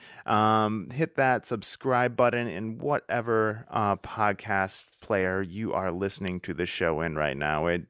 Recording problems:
high frequencies cut off; severe; nothing above 4 kHz

